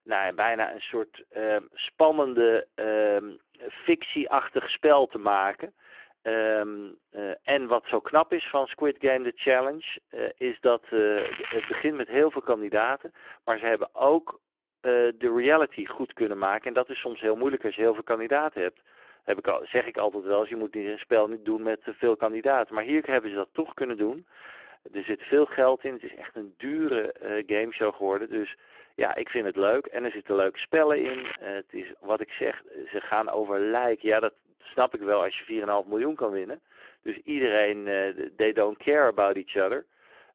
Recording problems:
phone-call audio
crackling; noticeable; at 11 s and at 31 s; 10 dB below the speech

